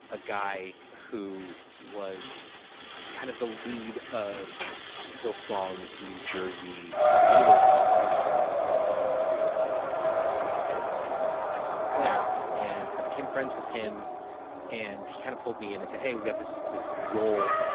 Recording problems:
phone-call audio; poor line
traffic noise; very loud; throughout; 10 dB above the speech

